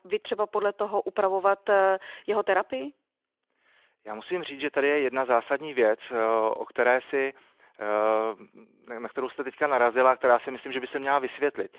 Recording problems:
phone-call audio

